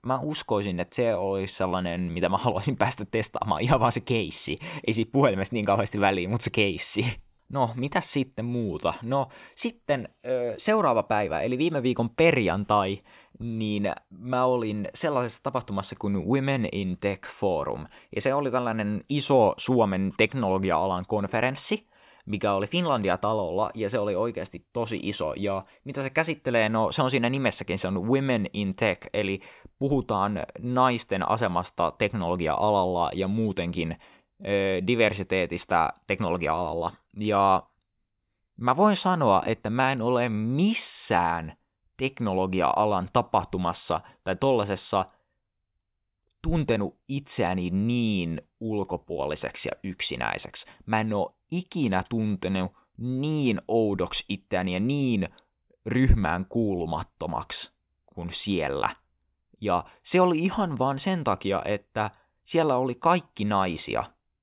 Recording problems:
high frequencies cut off; severe; nothing above 4 kHz

